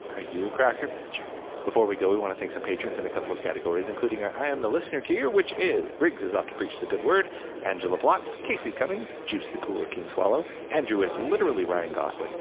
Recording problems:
phone-call audio; poor line; nothing above 3.5 kHz
murmuring crowd; noticeable; throughout; 10 dB below the speech
wind noise on the microphone; occasional gusts; 15 dB below the speech

